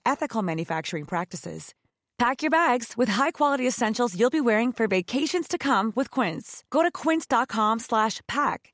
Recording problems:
high frequencies cut off; noticeable; nothing above 8 kHz

